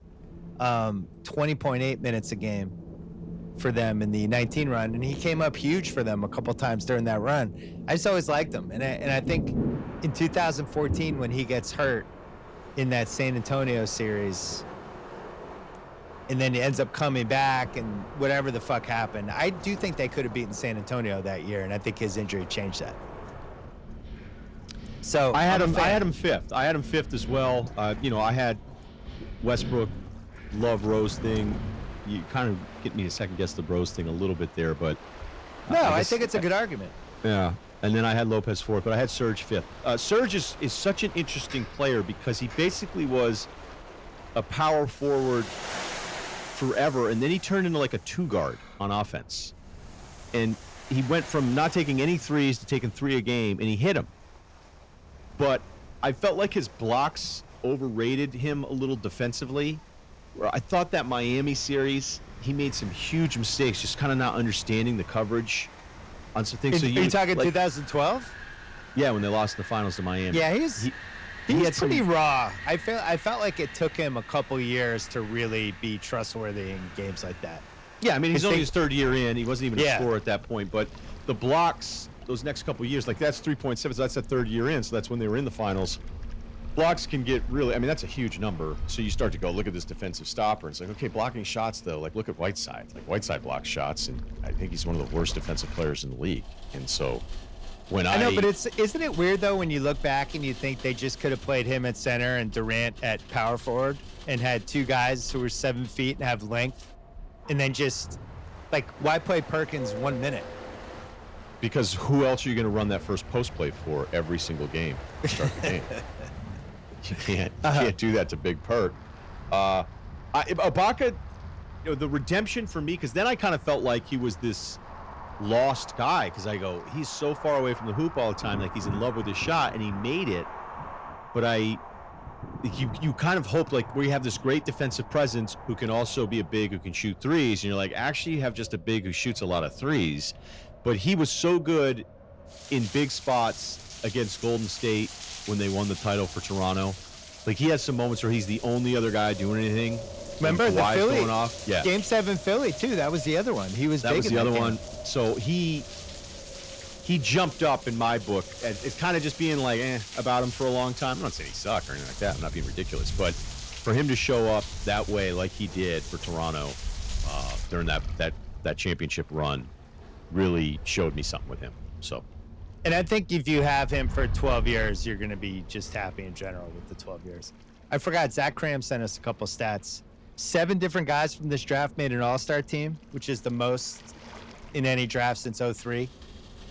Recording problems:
high frequencies cut off; noticeable; nothing above 8 kHz
distortion; slight; 10 dB below the speech
rain or running water; noticeable; throughout; 15 dB below the speech
wind in the background; noticeable; throughout; 15 dB below the speech

